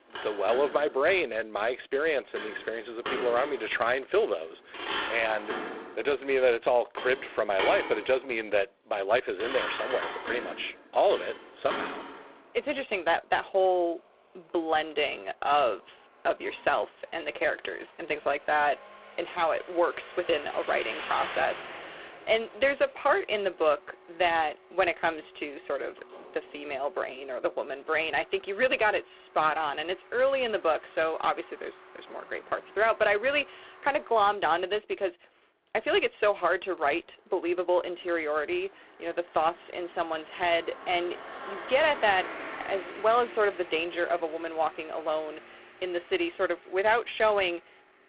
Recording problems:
phone-call audio; poor line
traffic noise; noticeable; throughout; 10 dB below the speech

